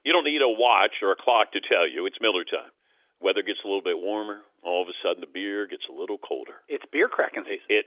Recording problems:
phone-call audio; nothing above 3.5 kHz

